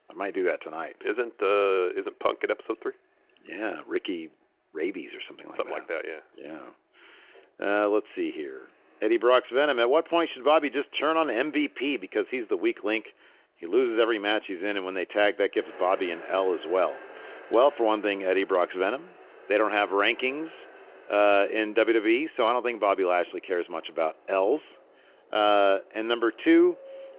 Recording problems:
phone-call audio
traffic noise; faint; throughout; 25 dB below the speech

